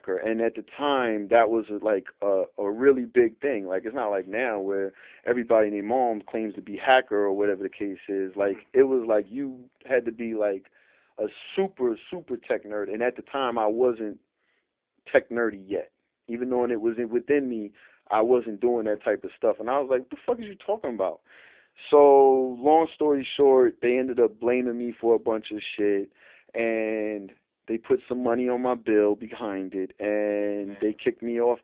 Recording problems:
phone-call audio; poor line; nothing above 3.5 kHz

